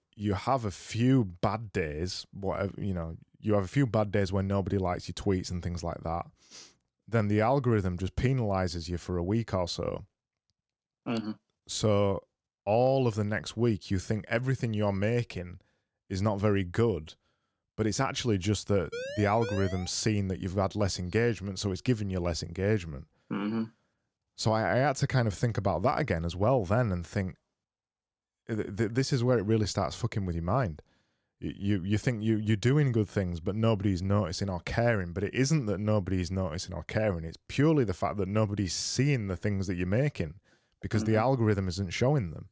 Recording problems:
high frequencies cut off; noticeable; nothing above 8 kHz
siren; noticeable; at 19 s; peak 8 dB below the speech

